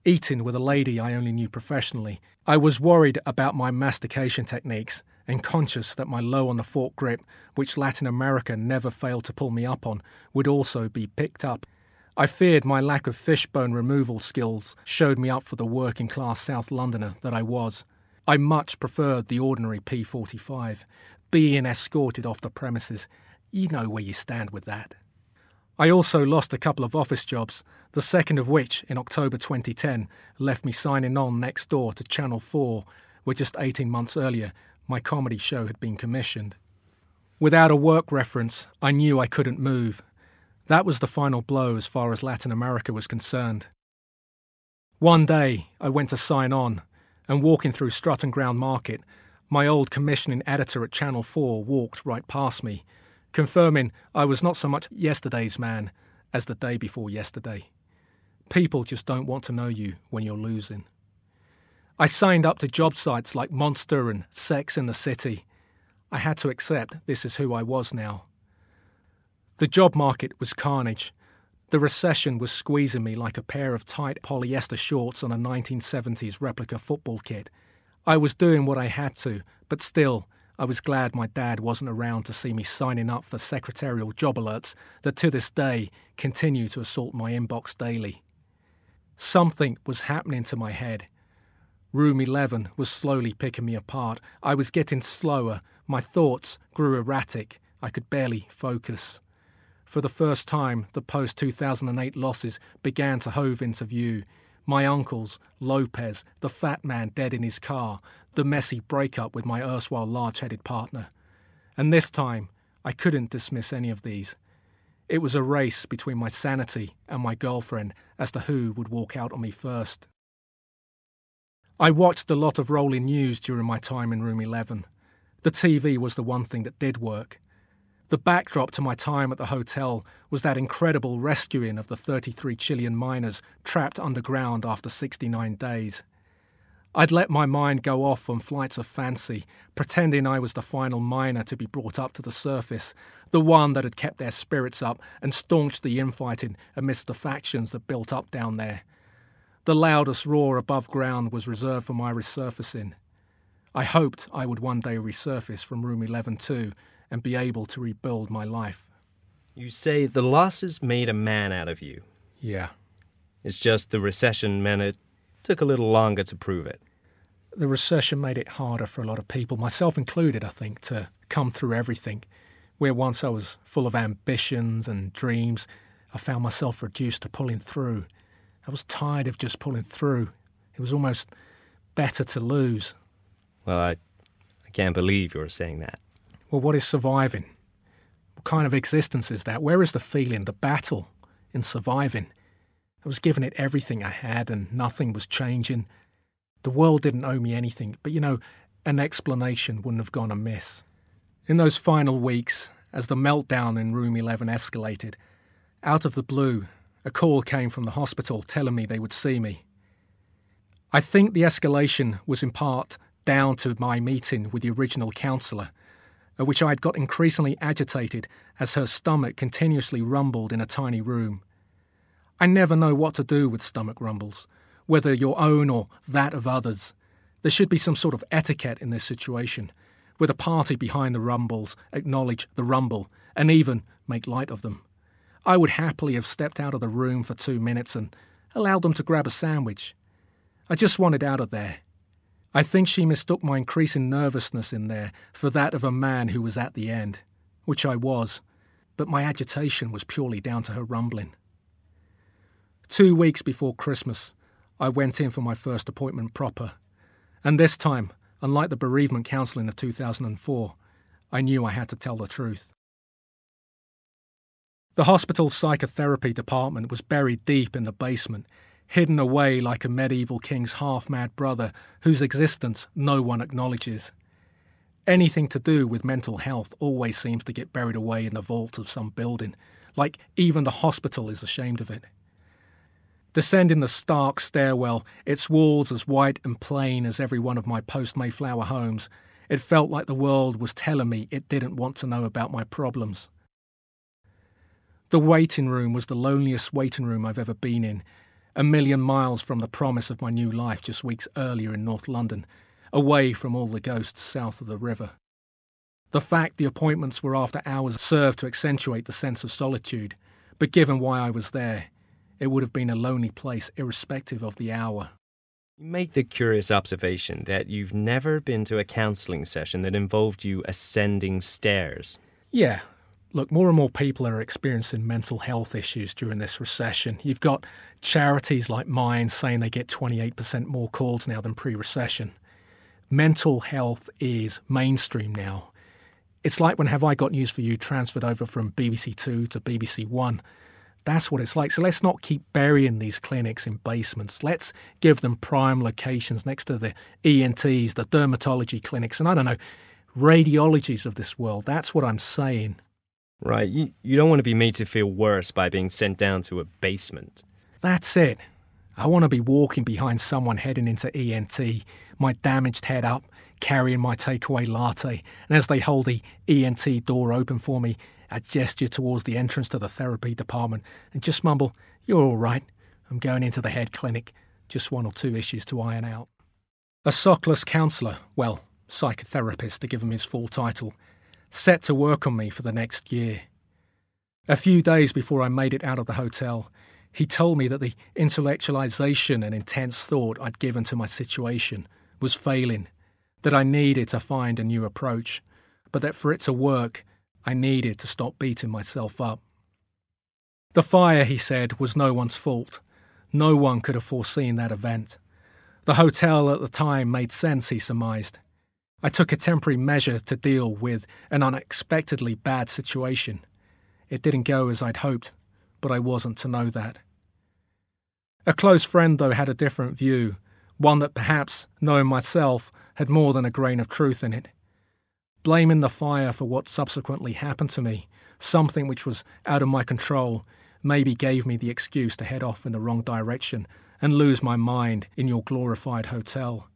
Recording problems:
high frequencies cut off; severe; nothing above 4 kHz

